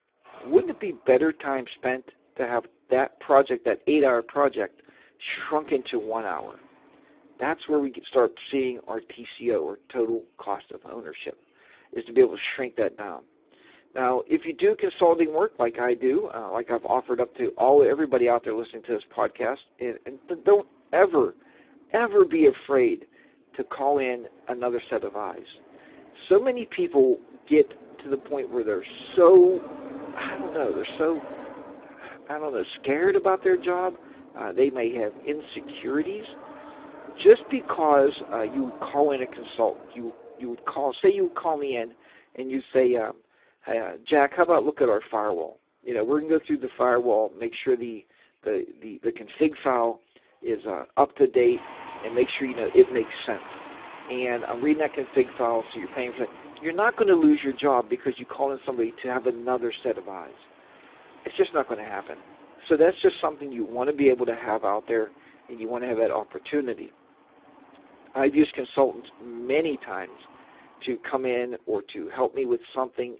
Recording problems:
phone-call audio; poor line
traffic noise; faint; throughout; 20 dB below the speech

